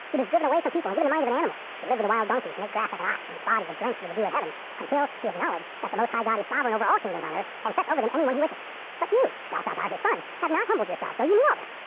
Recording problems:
muffled; very; fading above 4 kHz
wrong speed and pitch; too fast and too high; 1.7 times normal speed
phone-call audio
hiss; noticeable; throughout; 10 dB below the speech

